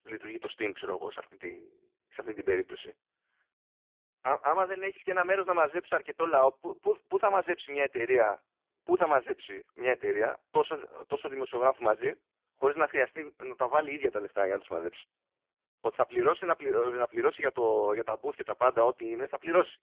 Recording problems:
phone-call audio; poor line; nothing above 3.5 kHz

